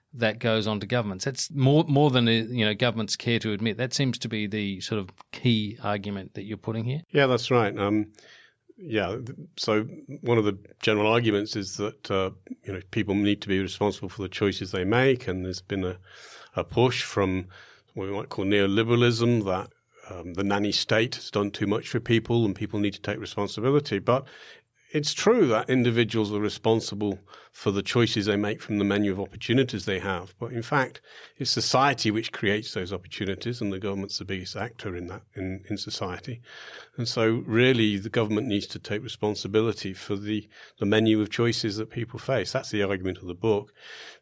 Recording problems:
high frequencies cut off; noticeable; nothing above 8 kHz

